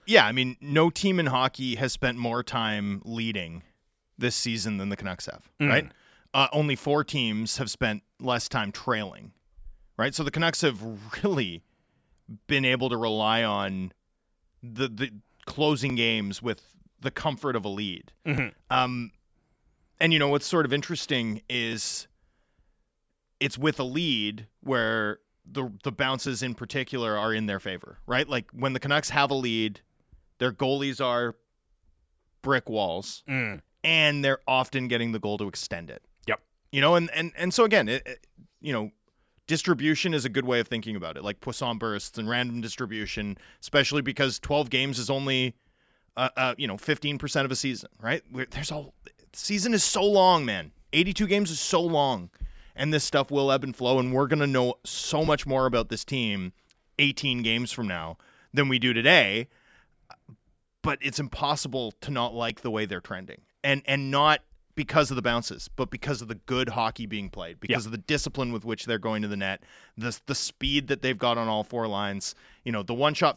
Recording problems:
high frequencies cut off; noticeable; nothing above 8 kHz

